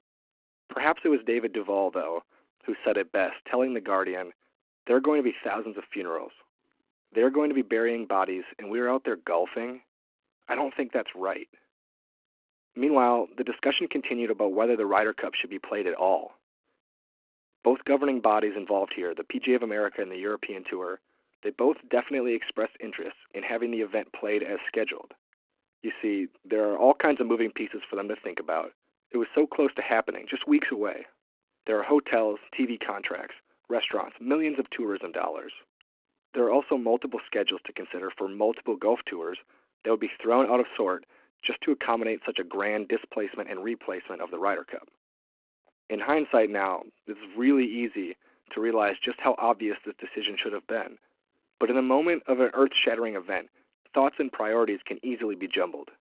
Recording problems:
phone-call audio

